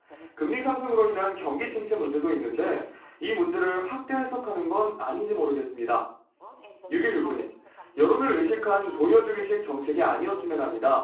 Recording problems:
off-mic speech; far
room echo; slight; dies away in 0.4 s
phone-call audio
voice in the background; faint; throughout; 20 dB below the speech

